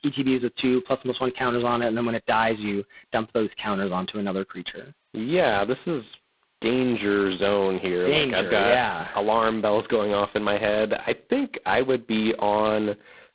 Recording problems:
phone-call audio; poor line; nothing above 4 kHz

